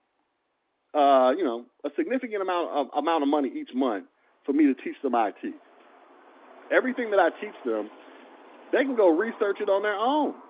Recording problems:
phone-call audio
traffic noise; faint; throughout; 20 dB below the speech

